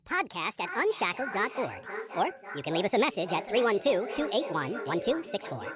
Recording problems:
echo of what is said; strong; throughout; 540 ms later, 10 dB below the speech
high frequencies cut off; severe; nothing above 4 kHz
wrong speed and pitch; too fast and too high; 1.5 times normal speed

